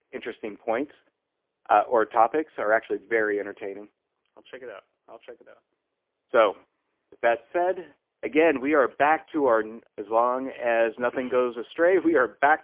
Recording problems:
phone-call audio; poor line; nothing above 3.5 kHz

